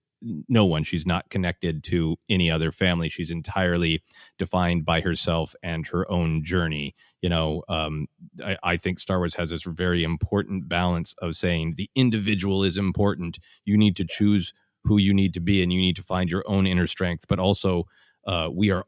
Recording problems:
high frequencies cut off; severe; nothing above 4 kHz

